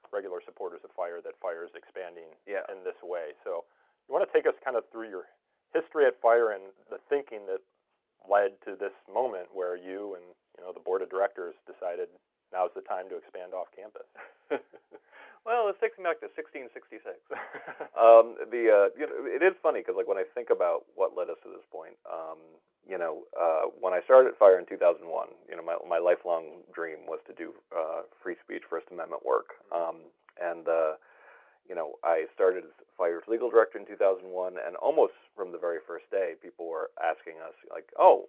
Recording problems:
phone-call audio

